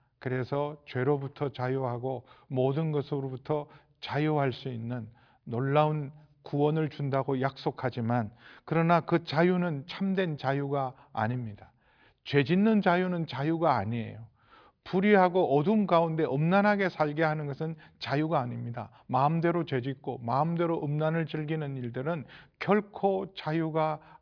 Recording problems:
high frequencies cut off; noticeable; nothing above 5.5 kHz

